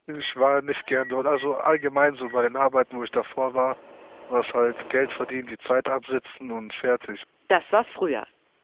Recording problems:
phone-call audio; nothing above 3.5 kHz
household noises; noticeable; throughout; 20 dB below the speech

